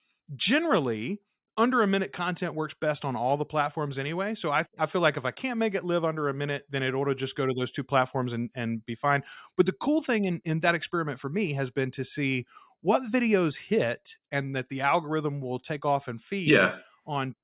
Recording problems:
high frequencies cut off; severe; nothing above 4 kHz

